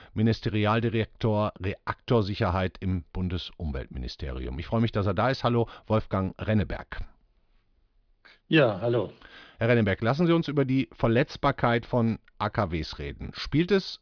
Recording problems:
high frequencies cut off; noticeable; nothing above 5.5 kHz

